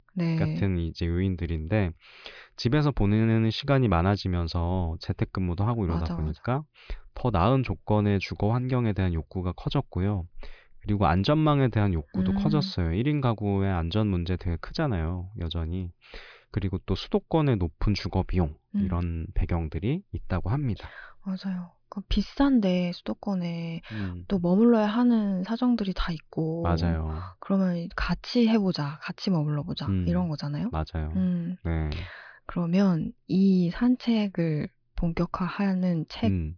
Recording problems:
high frequencies cut off; noticeable; nothing above 5.5 kHz

